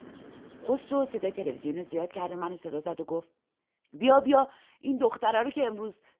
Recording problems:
phone-call audio; poor line; nothing above 3 kHz
traffic noise; faint; throughout; 25 dB below the speech

